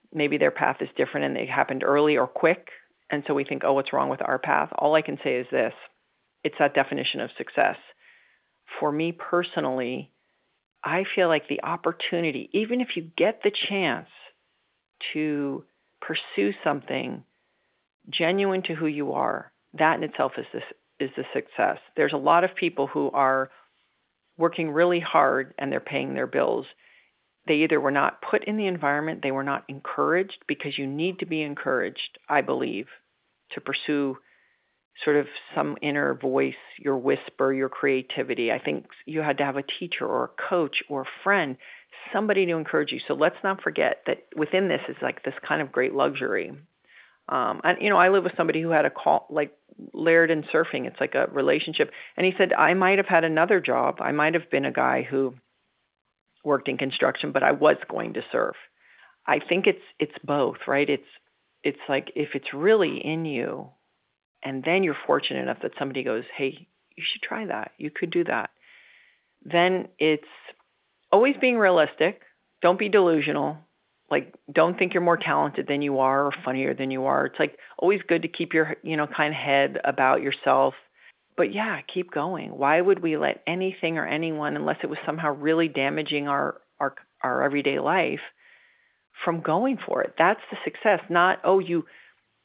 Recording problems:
phone-call audio

